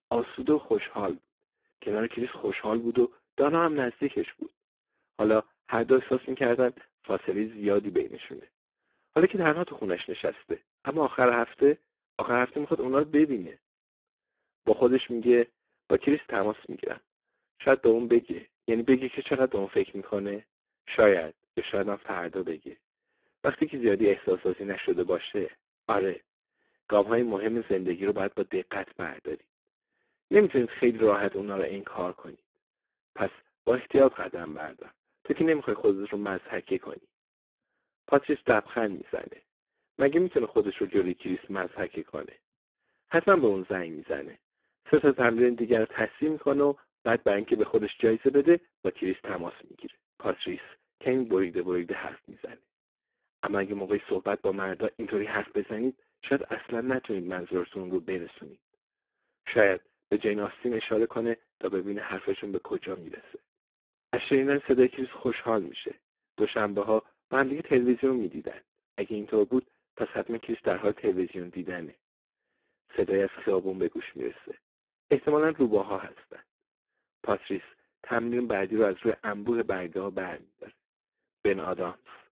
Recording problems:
phone-call audio; poor line

